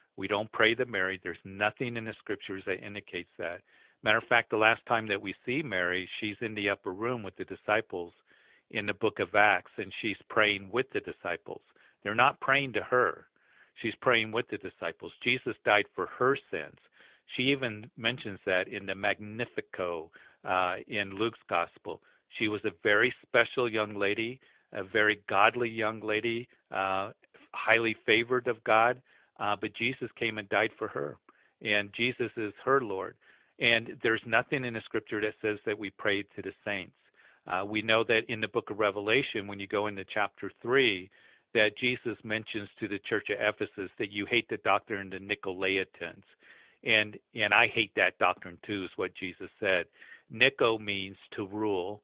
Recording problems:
phone-call audio; nothing above 3.5 kHz

